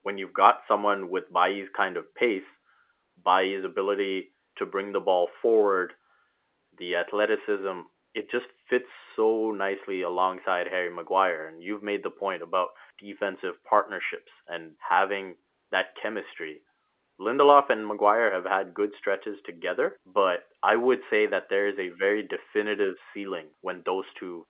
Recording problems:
phone-call audio; nothing above 3.5 kHz
muffled; very slightly; fading above 2 kHz

